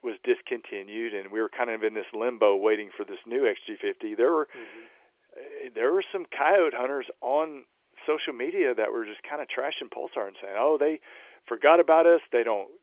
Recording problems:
phone-call audio; nothing above 3.5 kHz

